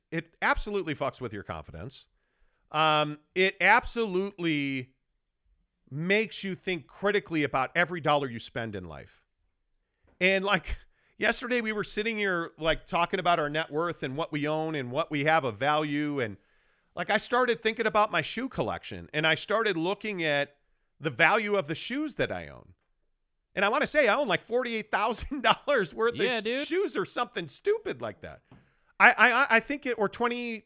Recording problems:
high frequencies cut off; severe; nothing above 4 kHz
uneven, jittery; strongly; from 6 to 24 s

